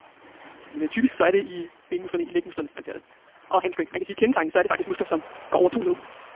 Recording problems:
phone-call audio; poor line; nothing above 3.5 kHz
wrong speed, natural pitch; too fast; 1.7 times normal speed
rain or running water; faint; throughout; 20 dB below the speech

